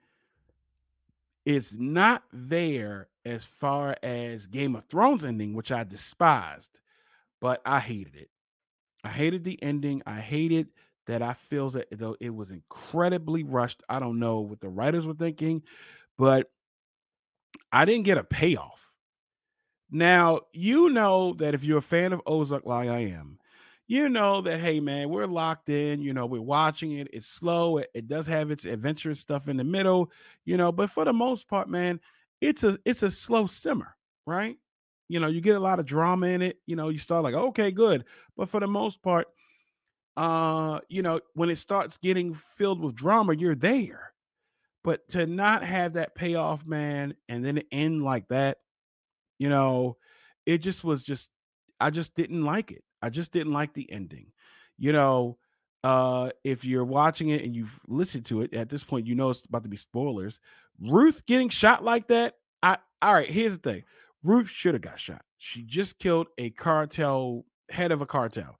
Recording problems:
high frequencies cut off; severe; nothing above 4 kHz

